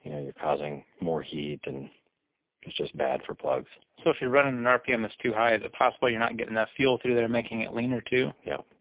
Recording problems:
phone-call audio; poor line; nothing above 3.5 kHz

